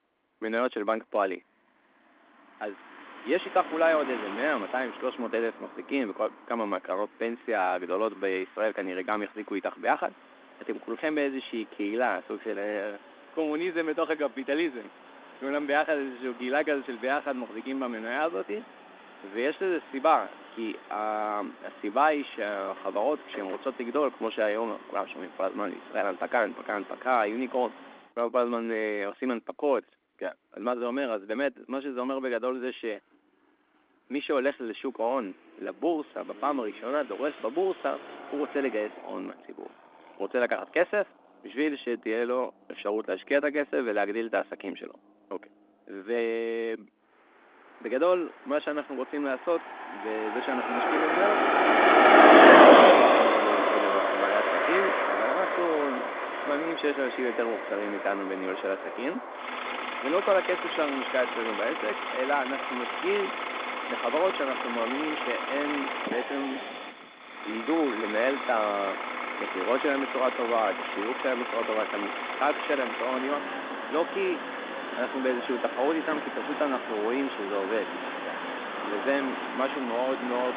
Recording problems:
phone-call audio; nothing above 3.5 kHz
traffic noise; very loud; throughout; 4 dB above the speech

